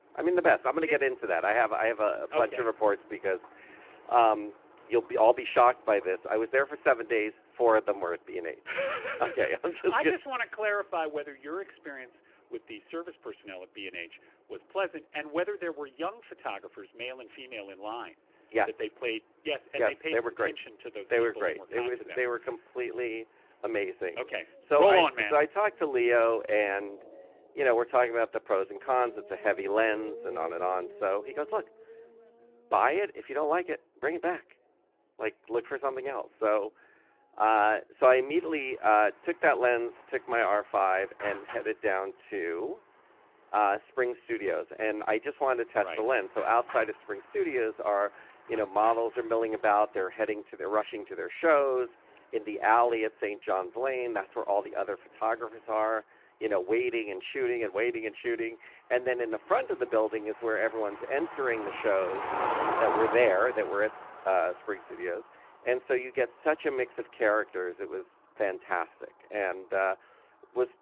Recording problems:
phone-call audio
traffic noise; noticeable; throughout; 10 dB below the speech

